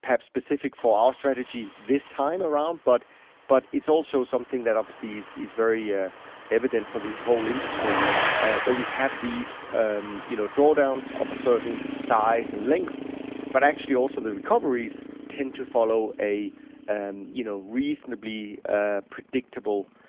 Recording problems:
phone-call audio; nothing above 3.5 kHz
traffic noise; loud; throughout; 5 dB below the speech

